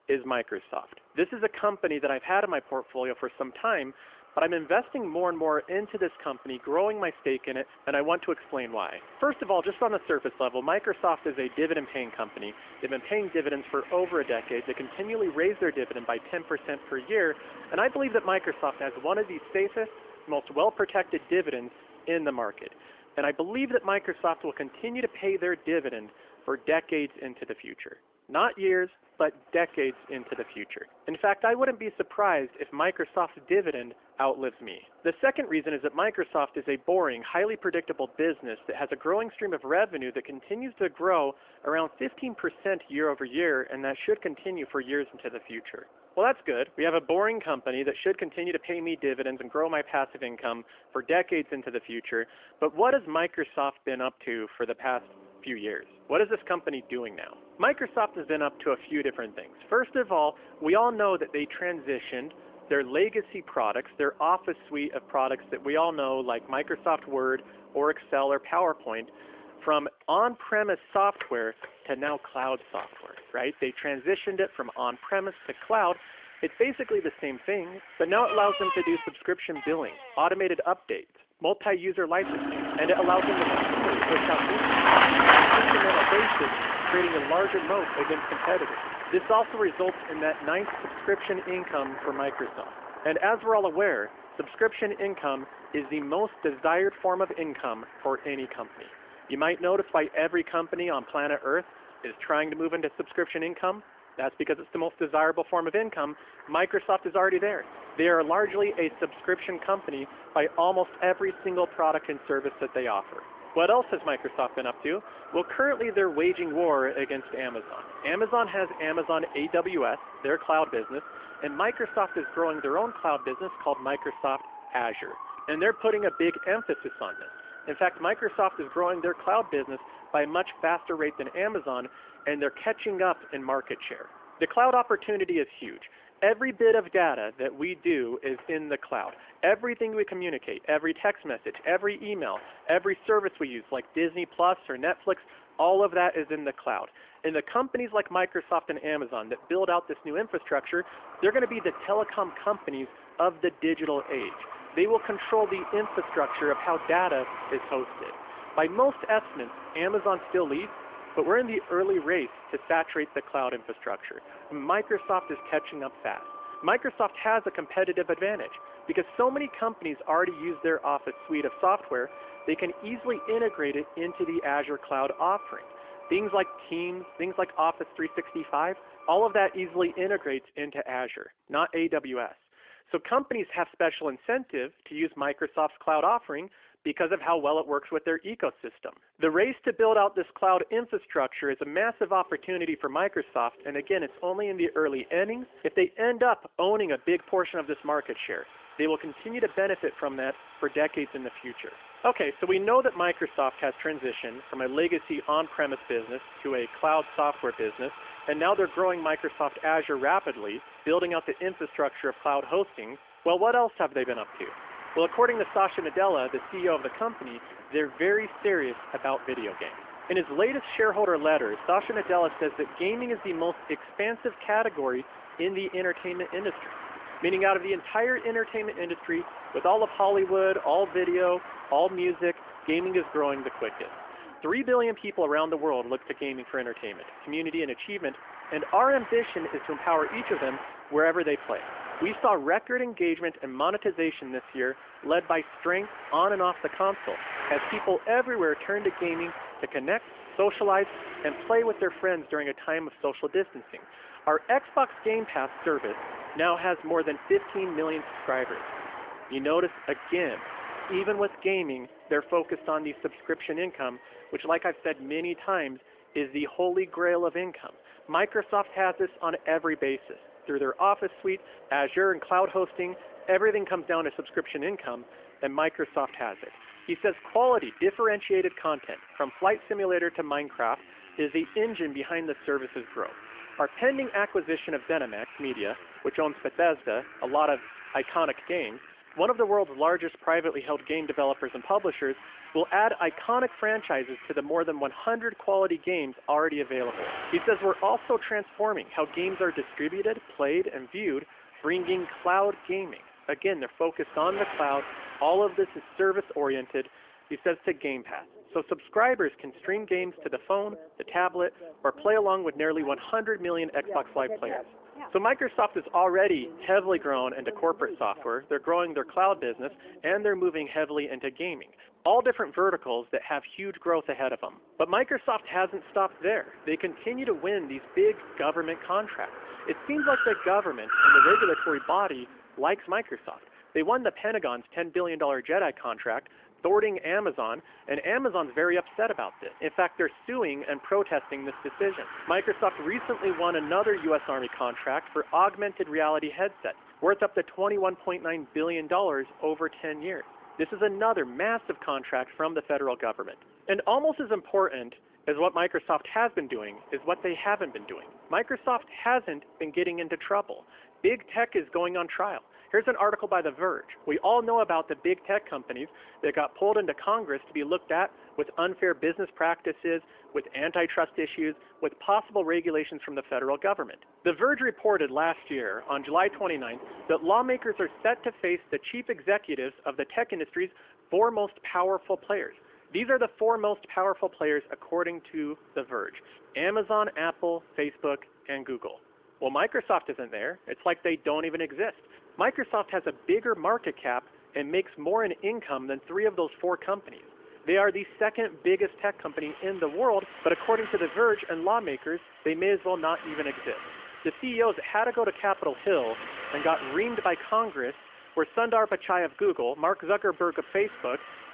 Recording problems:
phone-call audio; nothing above 3 kHz
traffic noise; loud; throughout; 7 dB below the speech

